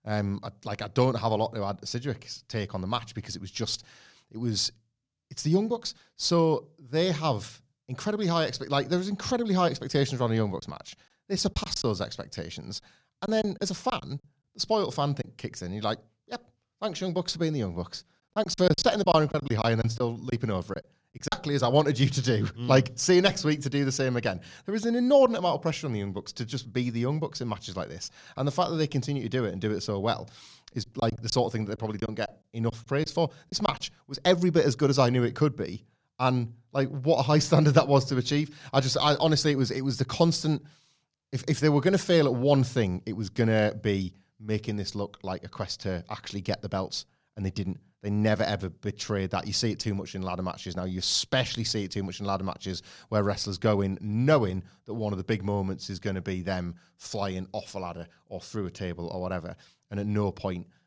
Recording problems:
high frequencies cut off; noticeable; nothing above 8 kHz
choppy; very; from 11 to 15 s, from 18 to 21 s and from 31 to 34 s; 10% of the speech affected

